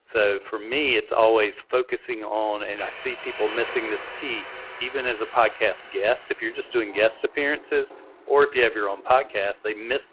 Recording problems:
phone-call audio; poor line
traffic noise; noticeable; throughout; 15 dB below the speech

